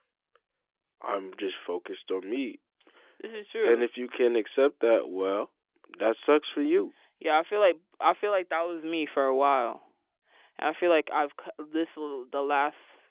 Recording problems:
phone-call audio; nothing above 3.5 kHz

